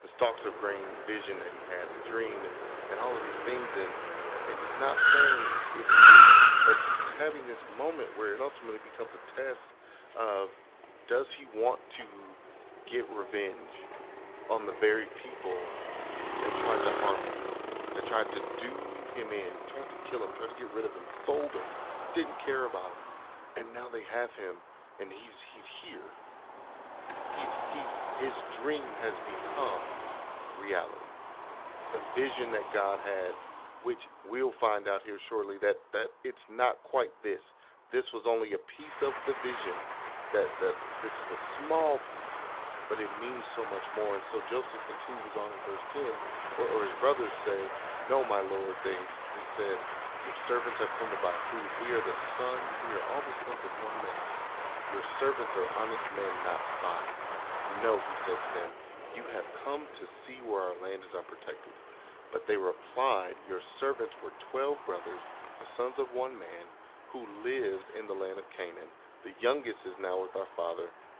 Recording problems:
phone-call audio; nothing above 3.5 kHz
traffic noise; very loud; throughout; 8 dB above the speech

